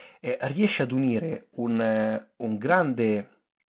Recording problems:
phone-call audio

